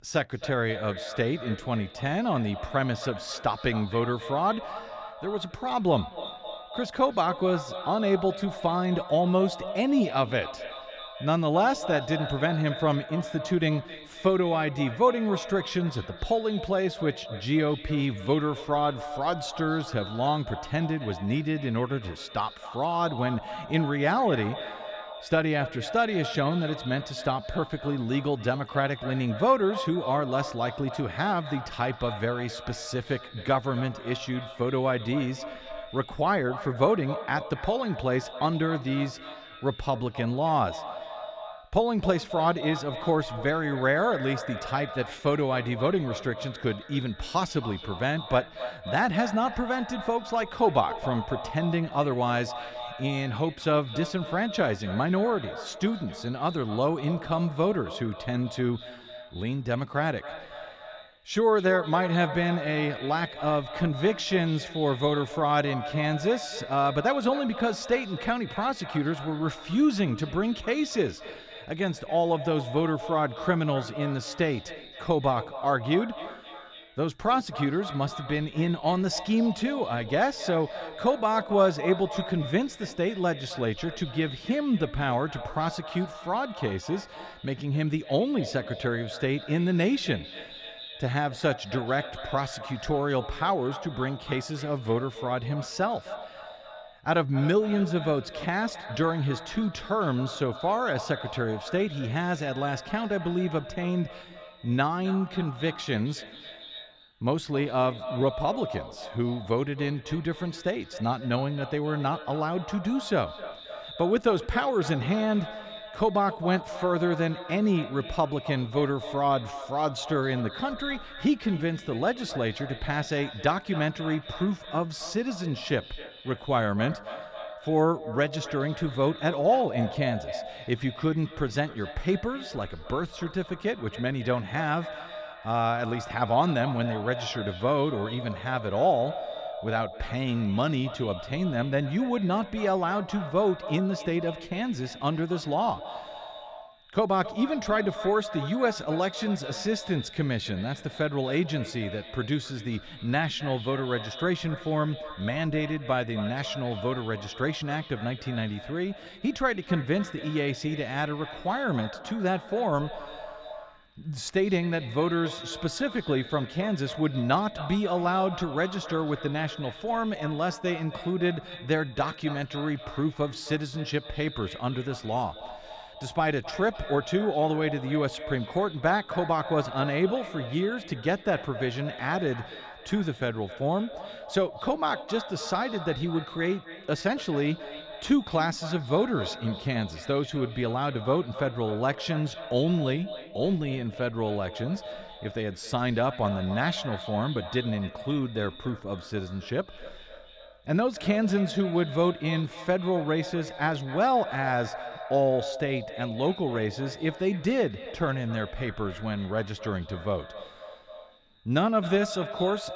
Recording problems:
echo of what is said; strong; throughout; 260 ms later, 10 dB below the speech
high frequencies cut off; noticeable; nothing above 8 kHz

